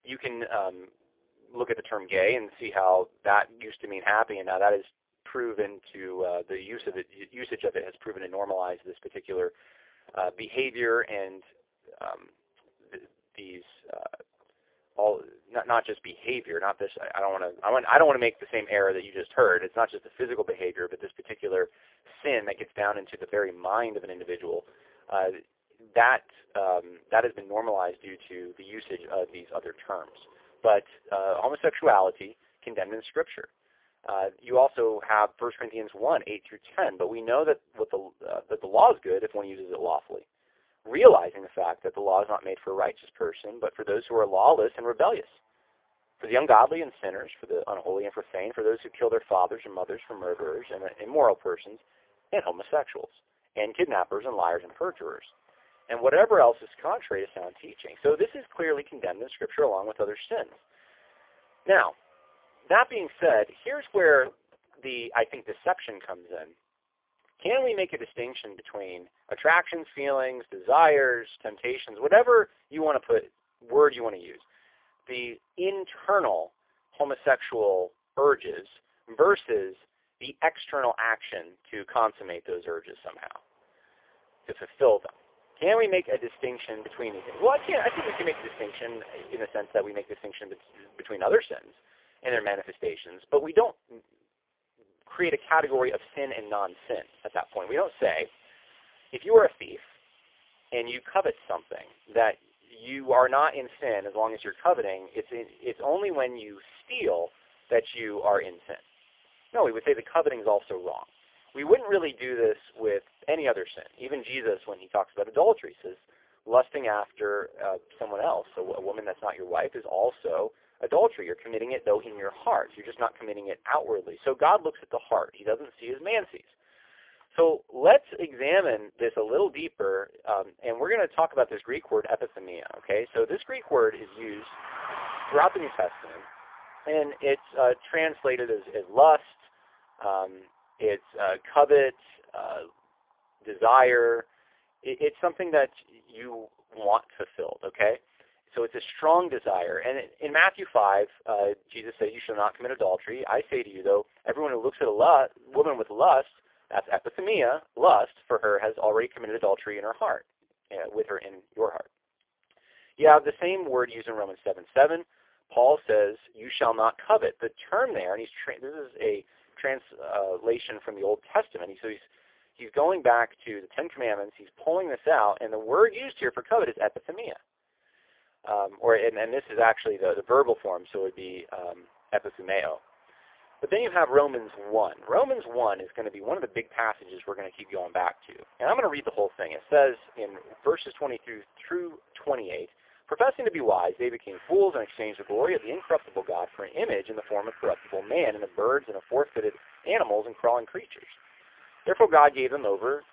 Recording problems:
phone-call audio; poor line; nothing above 3.5 kHz
traffic noise; faint; throughout; 25 dB below the speech

